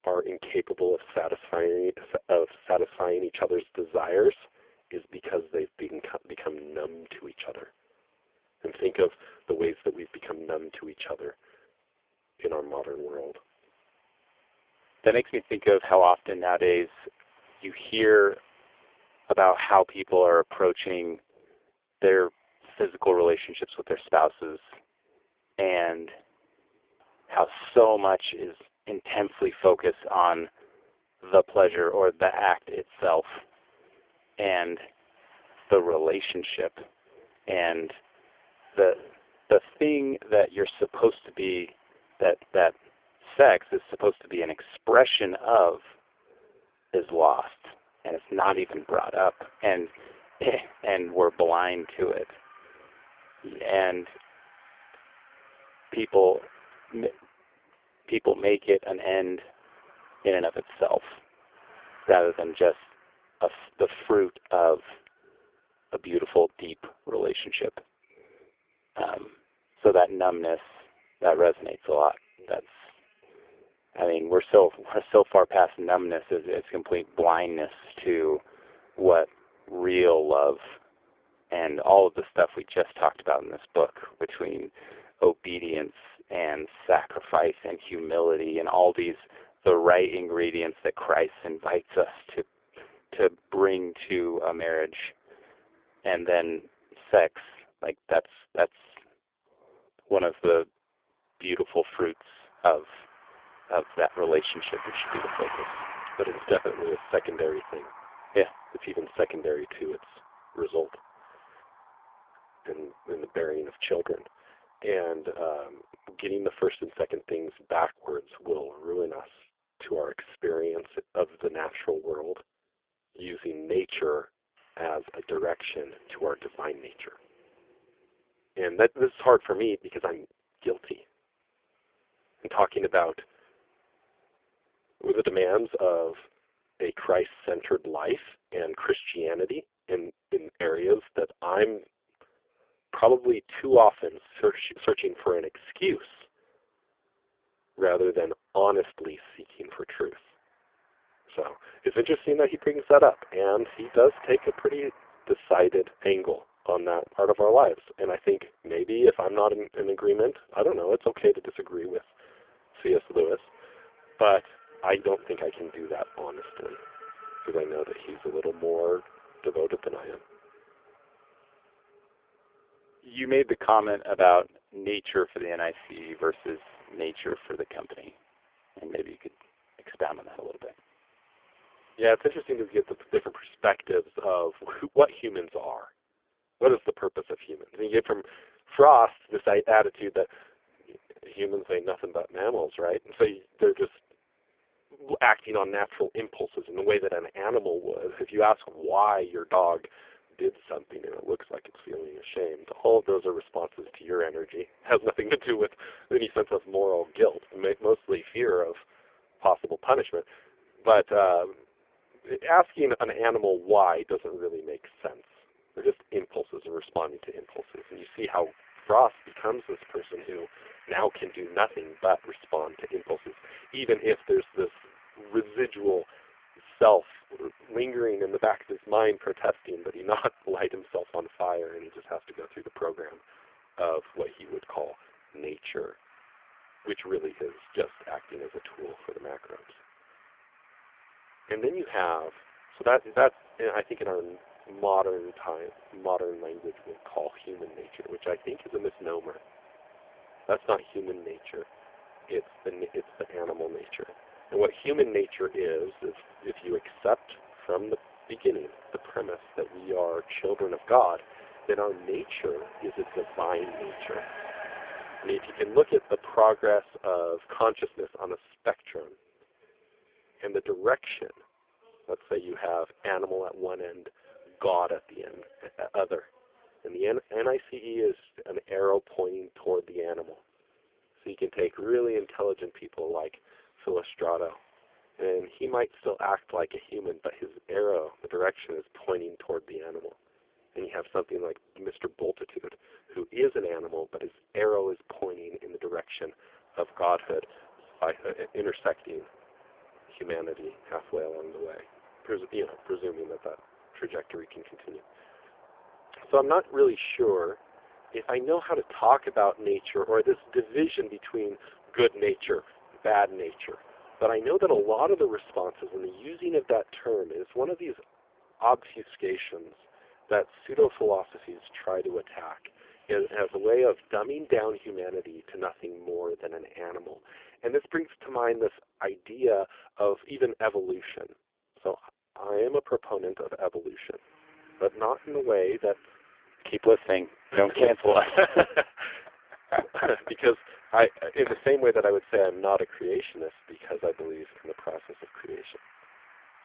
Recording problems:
phone-call audio; poor line; nothing above 3.5 kHz
traffic noise; faint; throughout; 25 dB below the speech

